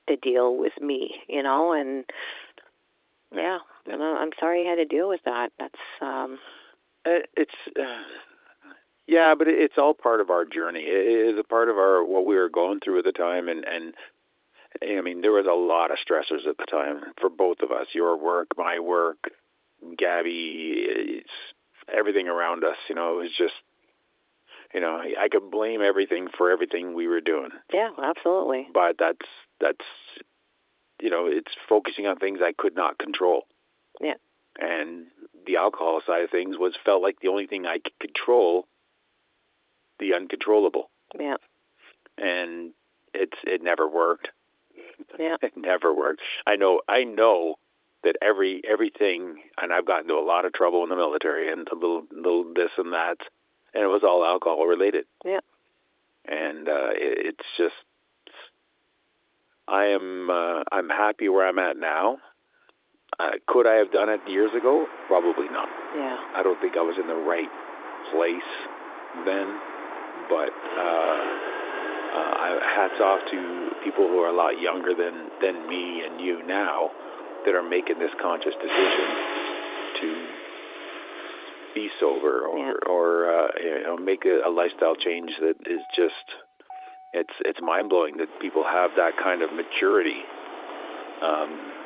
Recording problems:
phone-call audio
traffic noise; noticeable; from 1:04 on; 10 dB below the speech

